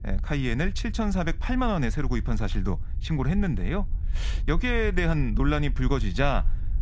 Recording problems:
high frequencies cut off; noticeable; nothing above 8 kHz
low rumble; faint; throughout; 20 dB below the speech

